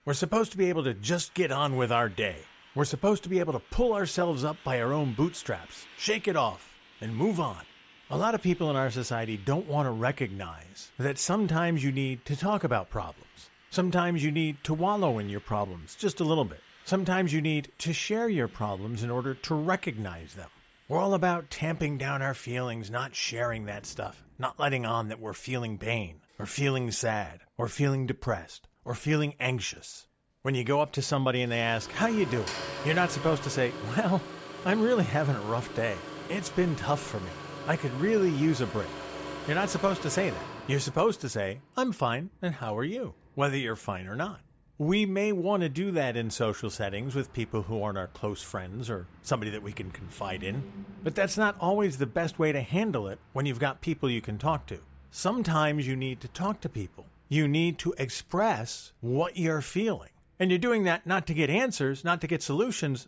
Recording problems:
high frequencies cut off; noticeable; nothing above 8 kHz
traffic noise; noticeable; throughout; 15 dB below the speech

